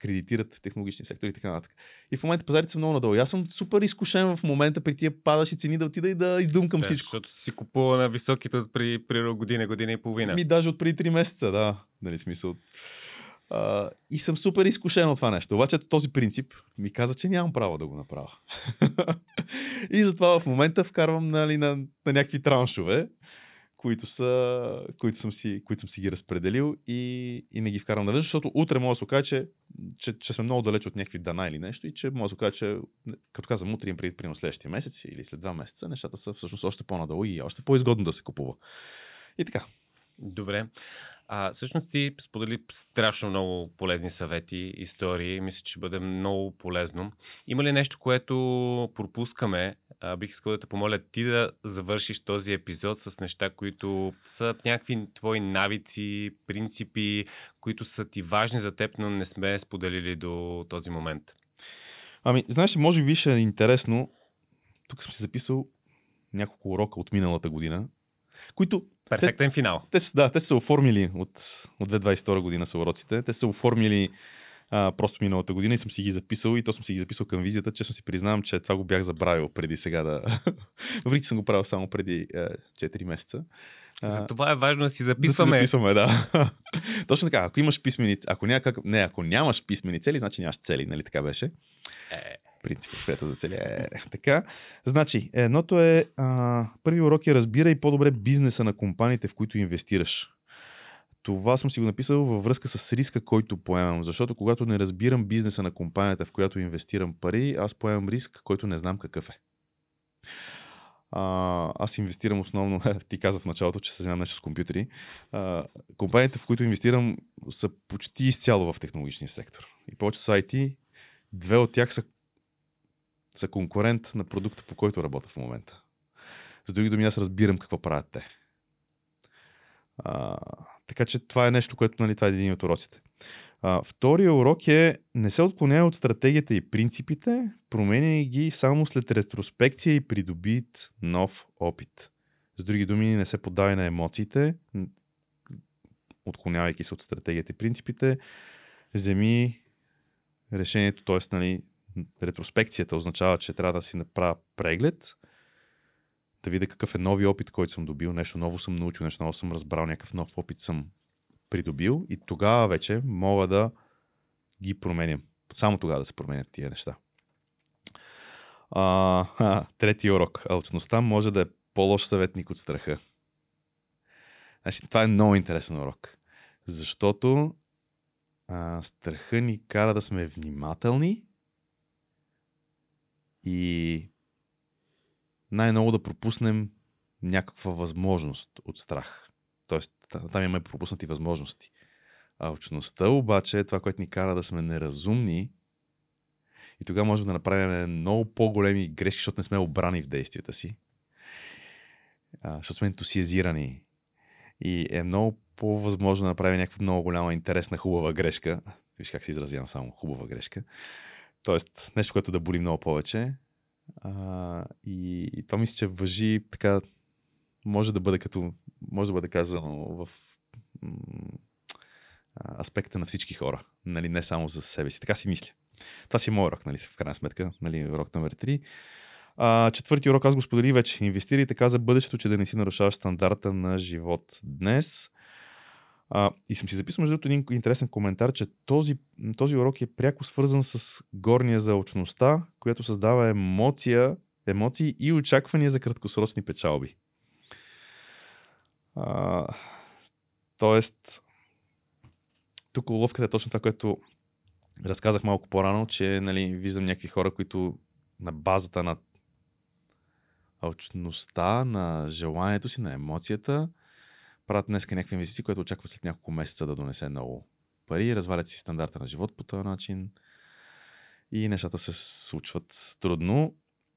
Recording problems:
high frequencies cut off; severe; nothing above 4 kHz

